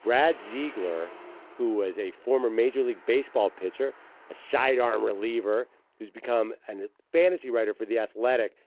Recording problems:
phone-call audio
traffic noise; faint; throughout; 20 dB below the speech

